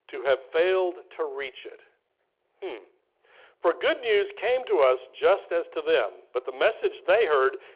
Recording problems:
phone-call audio

